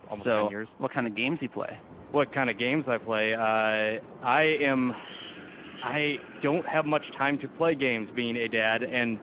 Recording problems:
phone-call audio
wind in the background; noticeable; throughout; 20 dB below the speech

